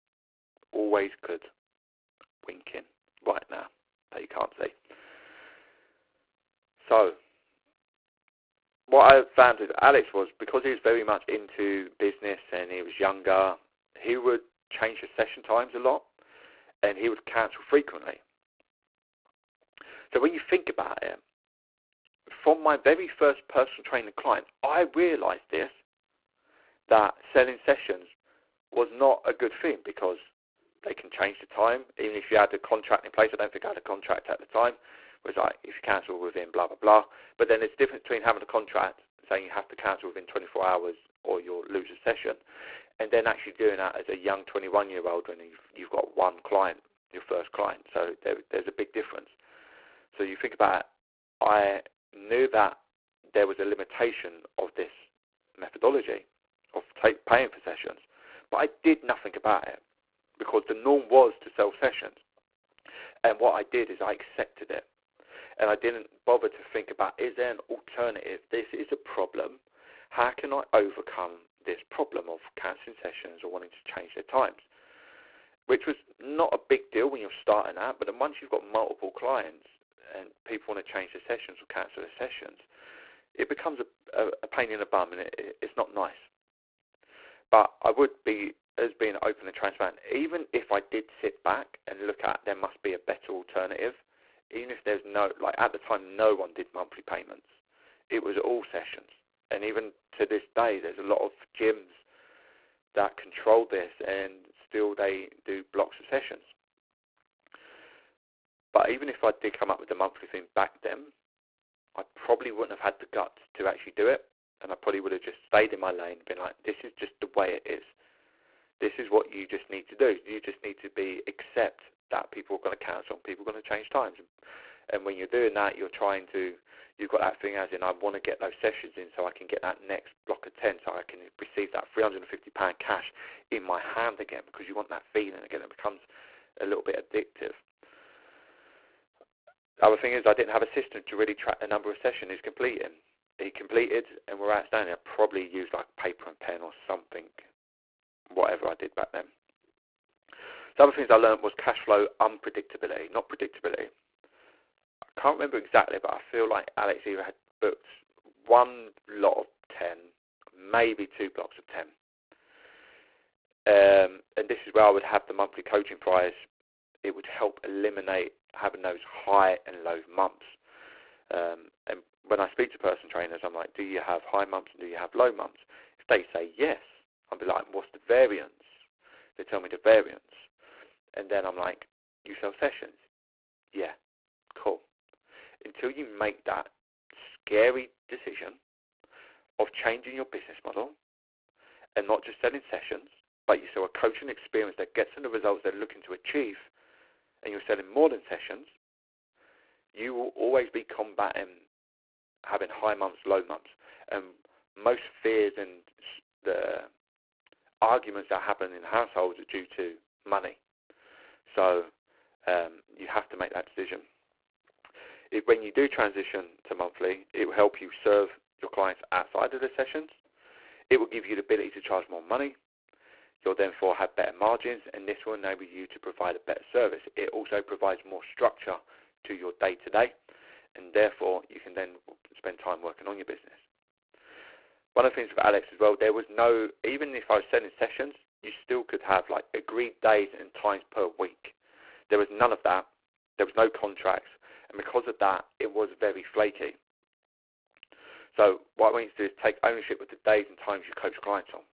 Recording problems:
phone-call audio; poor line; nothing above 4 kHz

